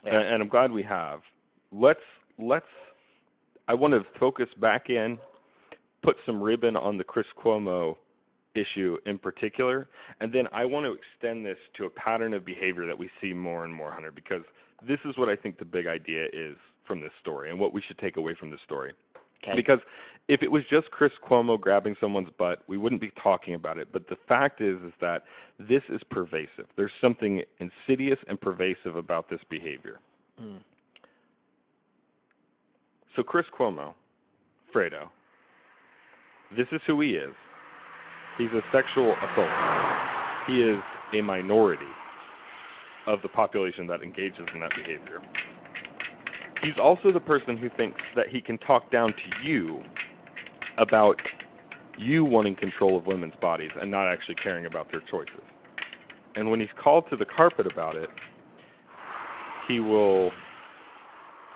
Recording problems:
phone-call audio
traffic noise; loud; from 35 s on; 10 dB below the speech

